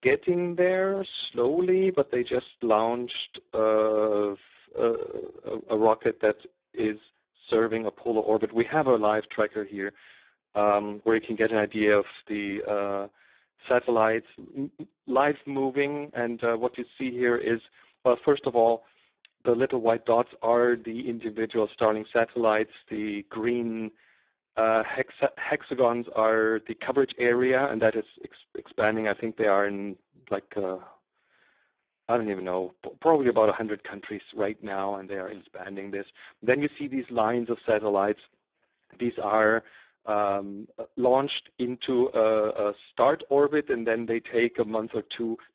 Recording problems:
phone-call audio; poor line; nothing above 3.5 kHz

